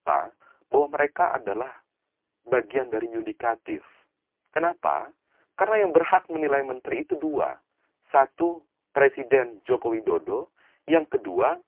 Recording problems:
phone-call audio; poor line

